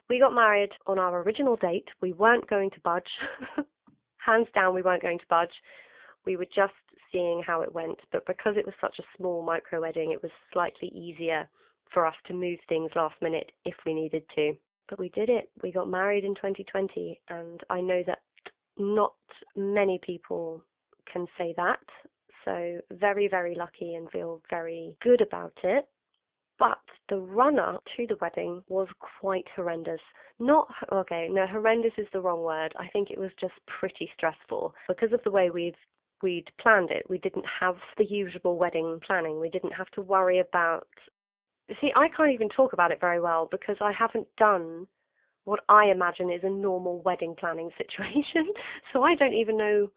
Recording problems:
phone-call audio; poor line

